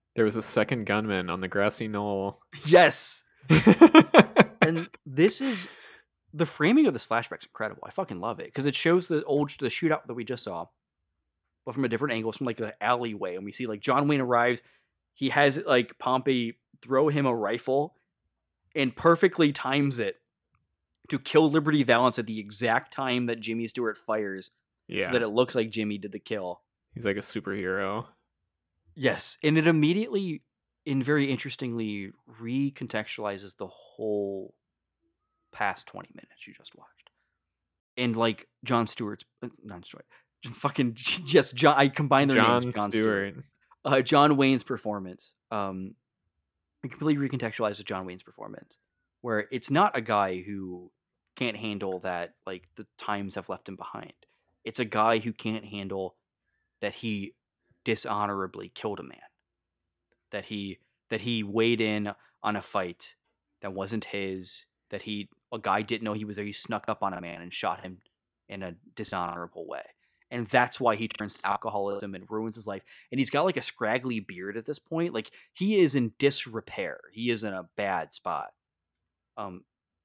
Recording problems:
high frequencies cut off; severe; nothing above 4 kHz
choppy; very; from 1:07 to 1:09 and at 1:11; 15% of the speech affected

